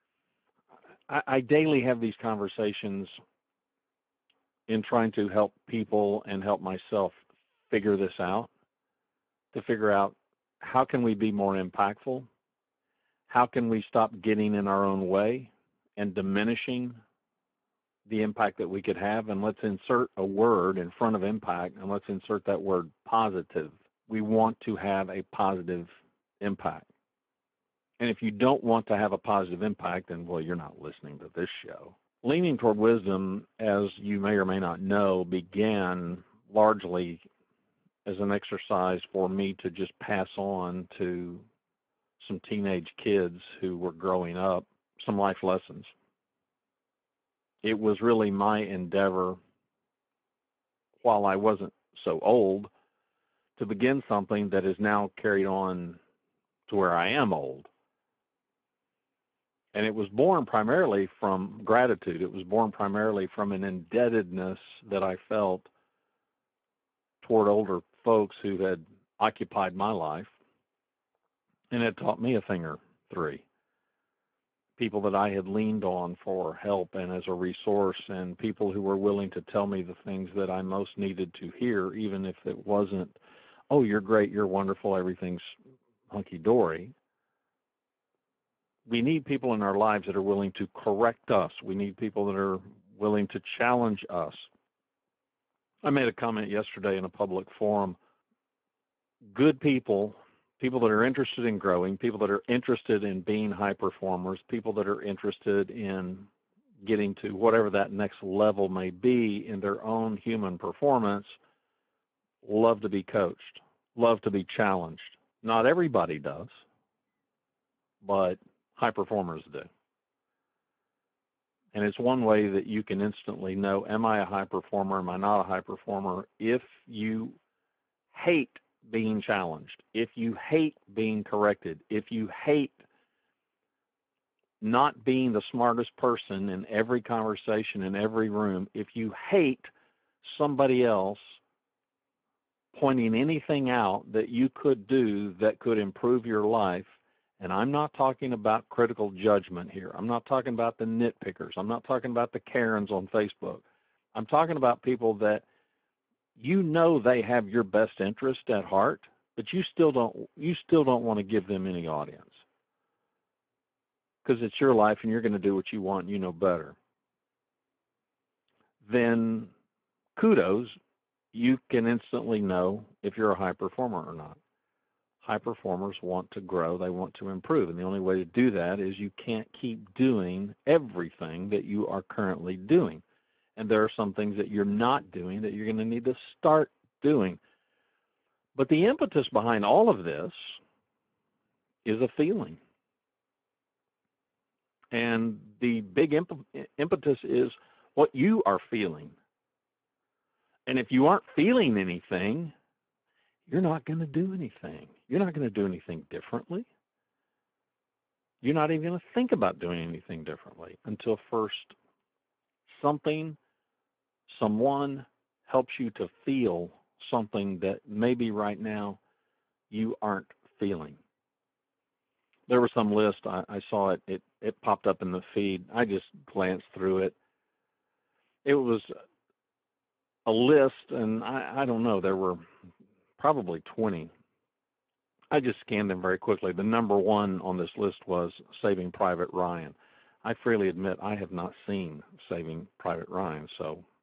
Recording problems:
phone-call audio

